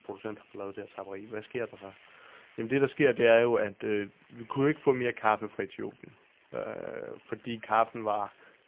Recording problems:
phone-call audio; poor line; nothing above 3 kHz
household noises; faint; throughout; 30 dB below the speech

